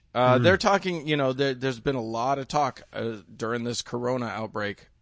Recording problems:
high frequencies cut off; noticeable; nothing above 7.5 kHz
garbled, watery; slightly

